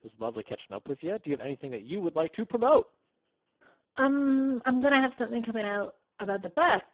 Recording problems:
phone-call audio; poor line

